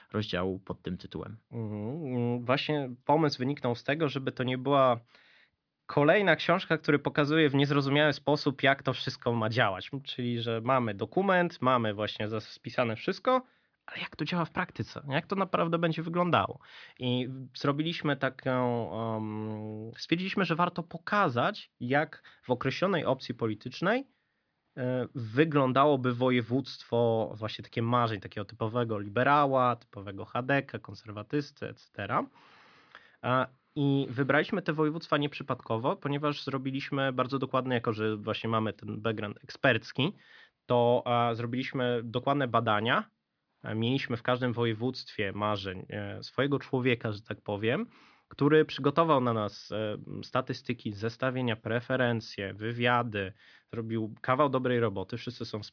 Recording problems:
high frequencies cut off; noticeable; nothing above 5.5 kHz

